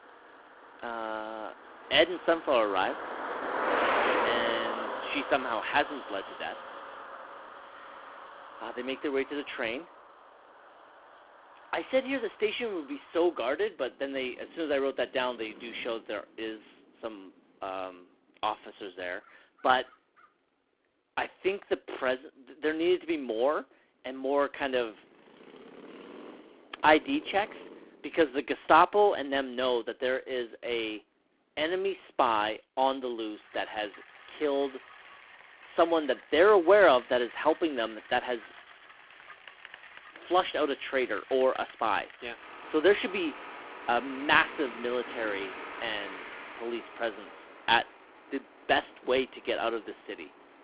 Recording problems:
phone-call audio; poor line
traffic noise; loud; throughout; 10 dB below the speech

